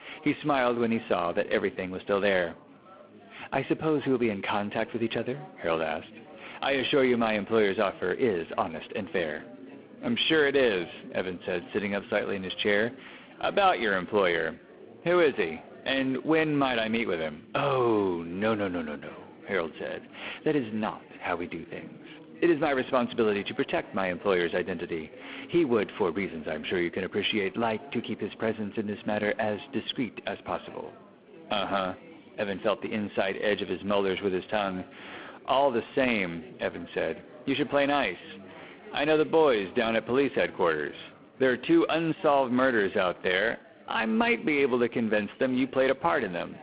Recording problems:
phone-call audio; poor line
chatter from many people; faint; throughout; 20 dB below the speech

